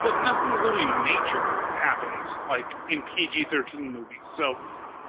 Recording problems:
phone-call audio; poor line; nothing above 3.5 kHz
traffic noise; loud; throughout; as loud as the speech

